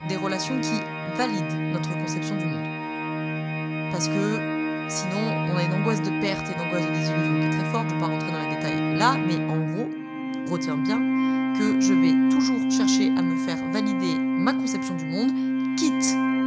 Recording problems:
high frequencies cut off; noticeable; nothing above 8 kHz
background music; very loud; throughout; 4 dB above the speech

